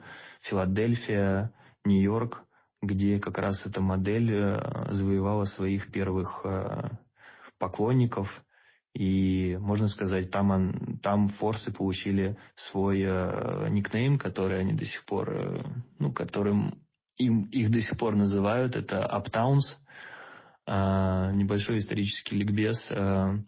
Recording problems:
high frequencies cut off; severe; nothing above 4 kHz
garbled, watery; slightly

